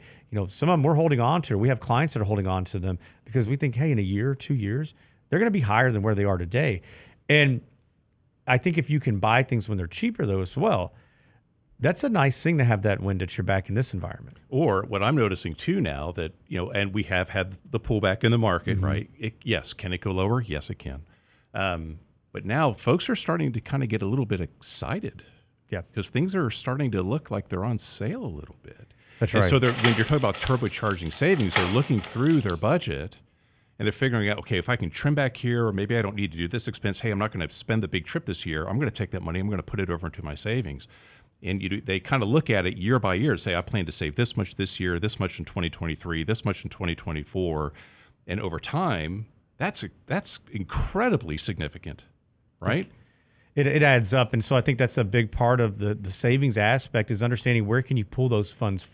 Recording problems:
high frequencies cut off; severe; nothing above 4 kHz
door banging; noticeable; from 30 to 33 s; peak level with the speech

